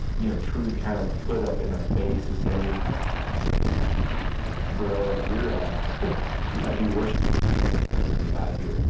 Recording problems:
distortion; heavy; 6 dB below the speech
off-mic speech; far
room echo; noticeable; dies away in 0.6 s
high frequencies cut off; noticeable; nothing above 8 kHz
wind noise on the microphone; heavy; 4 dB below the speech
rain or running water; loud; from 2.5 s on; 3 dB below the speech

